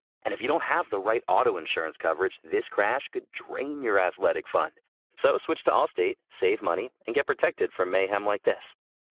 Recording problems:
phone-call audio

